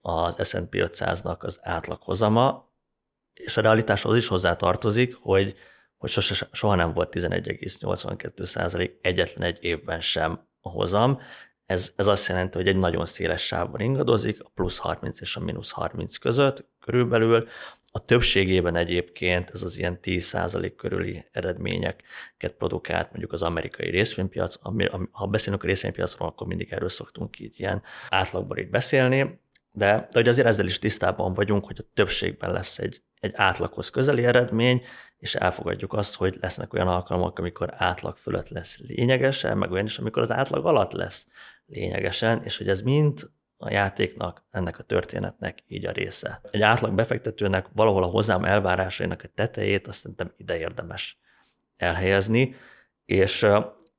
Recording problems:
high frequencies cut off; severe; nothing above 4 kHz

